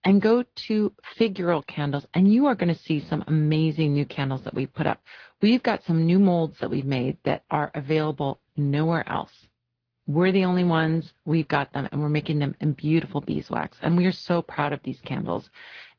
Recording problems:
high frequencies cut off; noticeable; nothing above 5.5 kHz
garbled, watery; slightly

